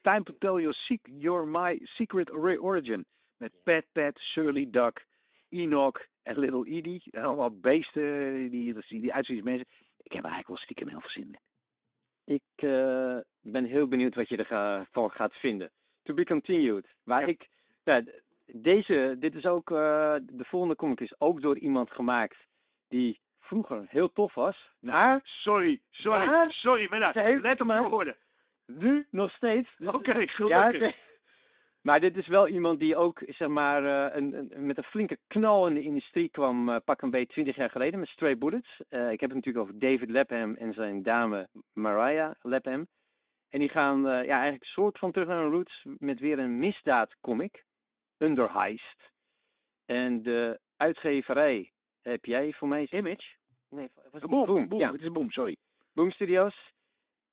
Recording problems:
phone-call audio; nothing above 3.5 kHz

